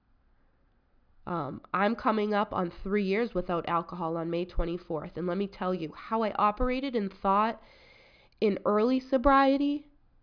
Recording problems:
high frequencies cut off; noticeable; nothing above 5.5 kHz

